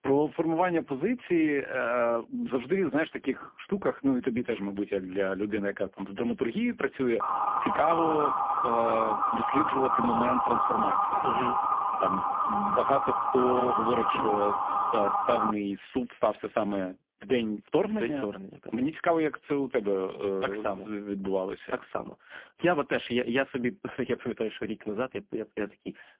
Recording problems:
phone-call audio; poor line; nothing above 3 kHz
siren; loud; from 7 to 16 s; peak 4 dB above the speech

